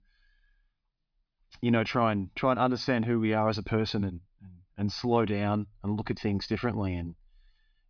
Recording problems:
high frequencies cut off; noticeable; nothing above 5.5 kHz

